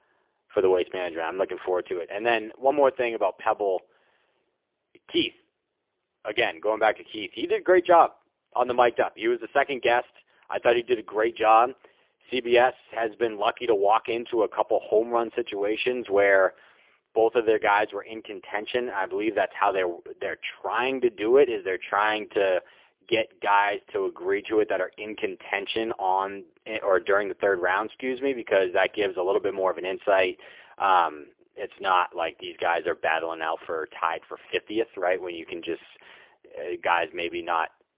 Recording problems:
phone-call audio; poor line; nothing above 3.5 kHz

